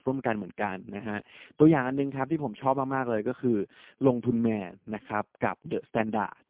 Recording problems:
phone-call audio; poor line

